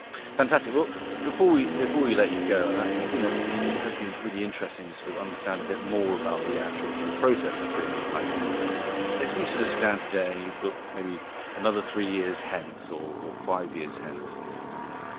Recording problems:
phone-call audio
traffic noise; loud; throughout; 3 dB below the speech

